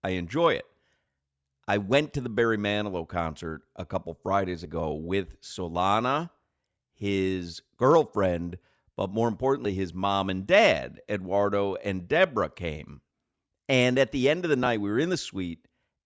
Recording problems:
high frequencies cut off; noticeable; nothing above 8 kHz

